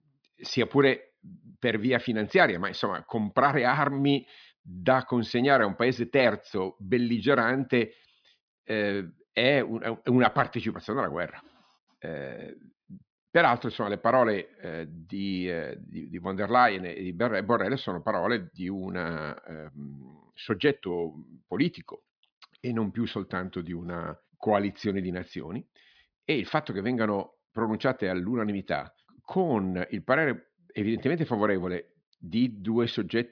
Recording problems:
high frequencies cut off; noticeable; nothing above 5.5 kHz

